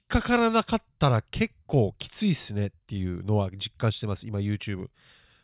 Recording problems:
high frequencies cut off; severe; nothing above 4 kHz

